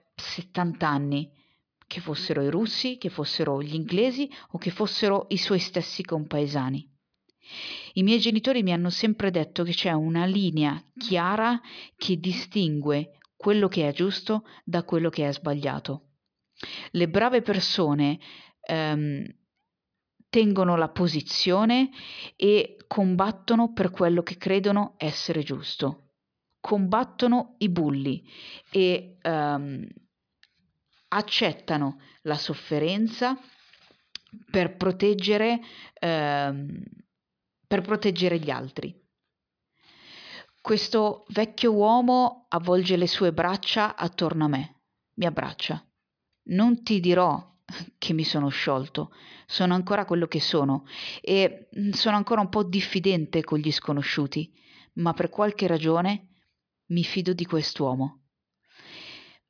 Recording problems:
high frequencies cut off; noticeable; nothing above 5.5 kHz

